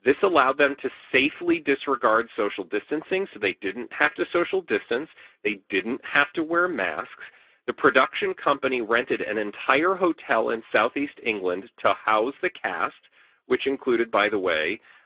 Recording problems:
phone-call audio

